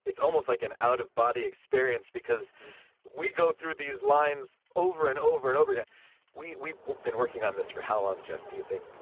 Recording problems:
phone-call audio; poor line
traffic noise; noticeable; throughout; 20 dB below the speech

